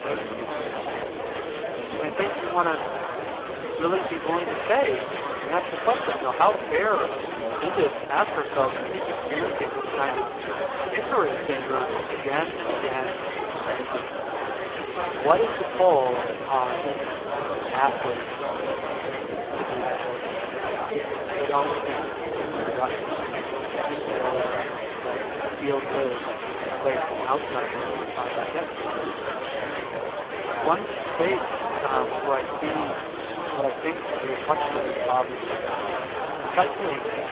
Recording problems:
phone-call audio; poor line
murmuring crowd; loud; throughout; 2 dB below the speech
traffic noise; noticeable; throughout; 20 dB below the speech
hiss; very faint; throughout; 25 dB below the speech

